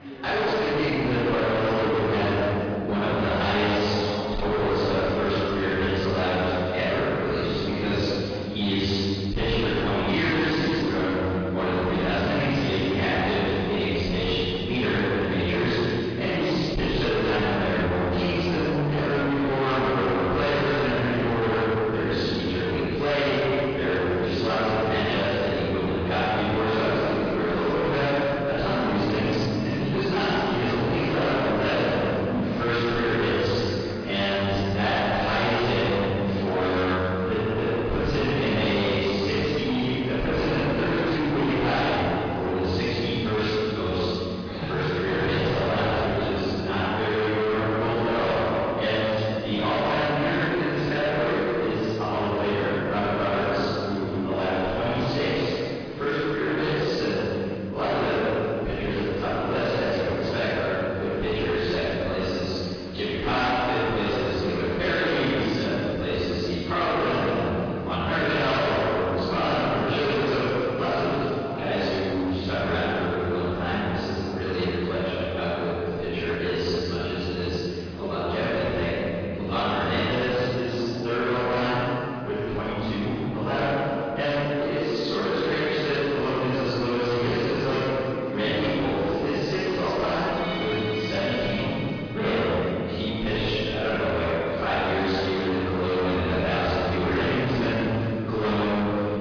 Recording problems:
distortion; heavy; 32% of the sound clipped
room echo; strong; dies away in 2.4 s
off-mic speech; far
garbled, watery; badly
high frequencies cut off; noticeable; nothing above 5 kHz
chatter from many people; noticeable; throughout; 15 dB below the speech
background music; very faint; throughout; 20 dB below the speech

